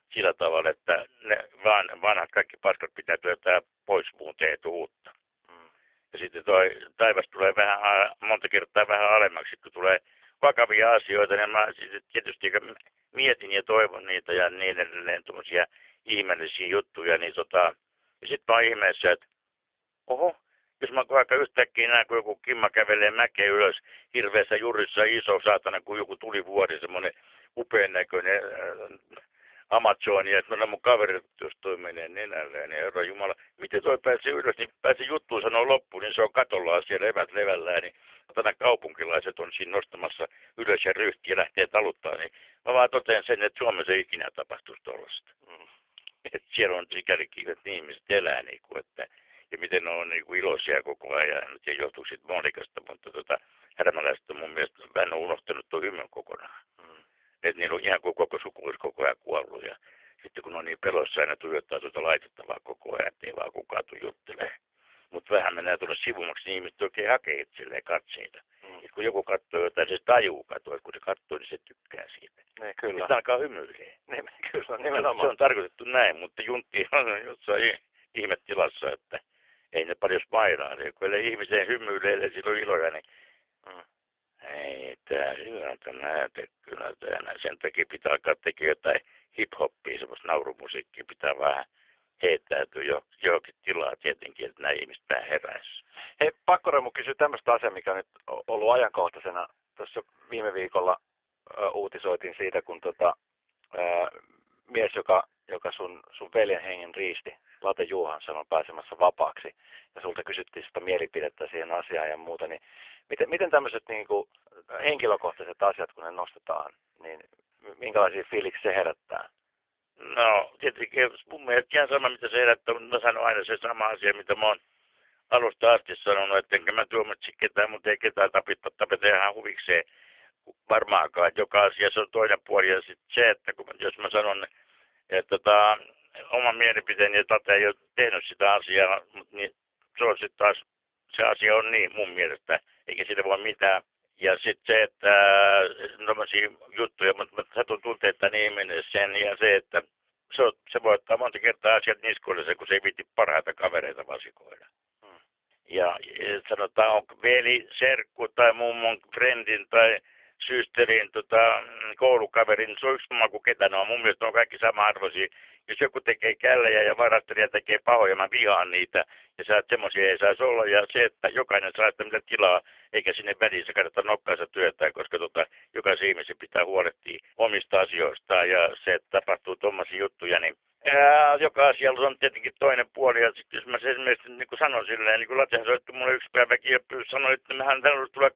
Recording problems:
phone-call audio; poor line; nothing above 3 kHz

